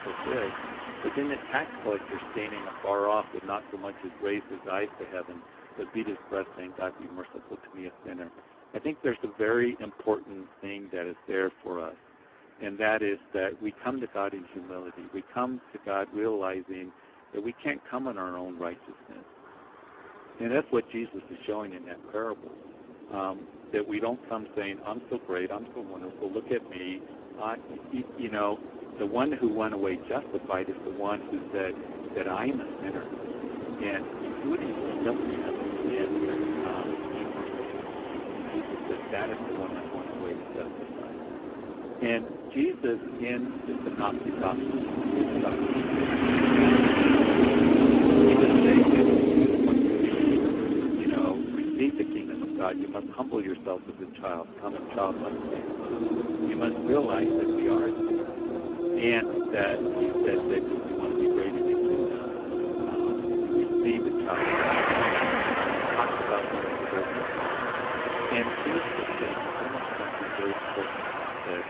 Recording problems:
phone-call audio; poor line
traffic noise; very loud; throughout; 5 dB above the speech

